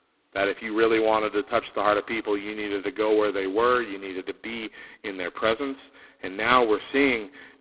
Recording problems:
phone-call audio; poor line; nothing above 4 kHz

